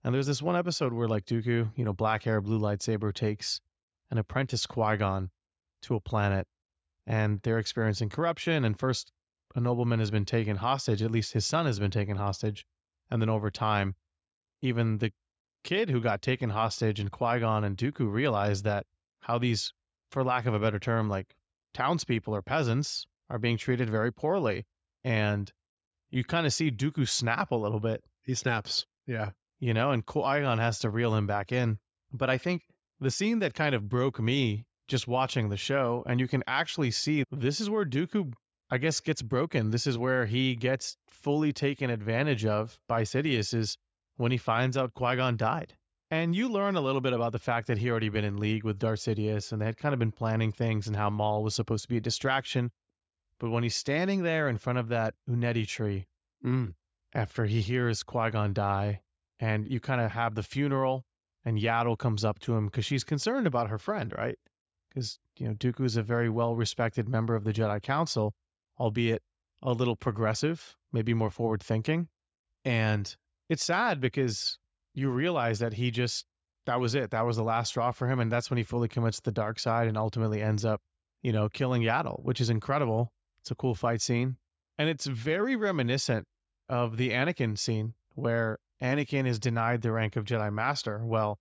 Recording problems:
high frequencies cut off; noticeable; nothing above 8 kHz

